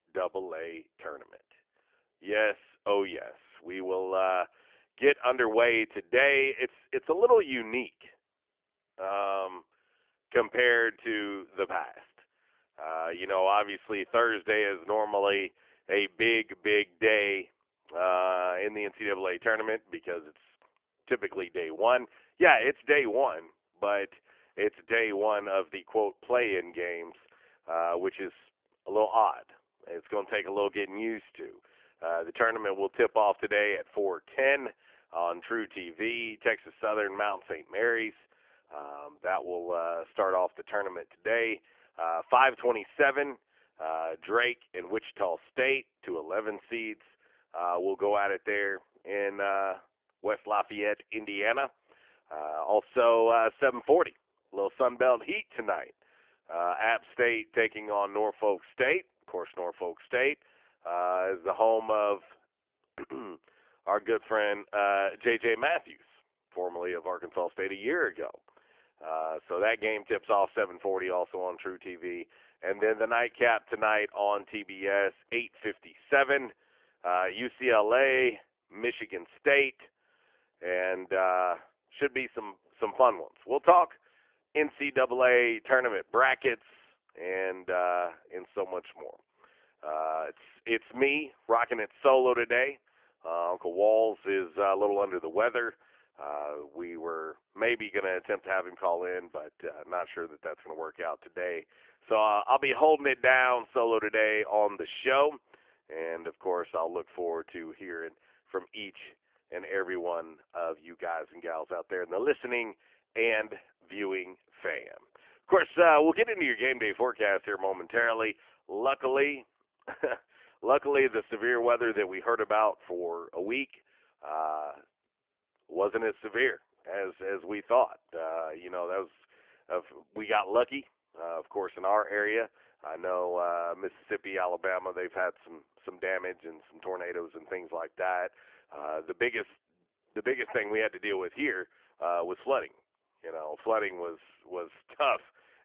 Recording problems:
phone-call audio; nothing above 3 kHz

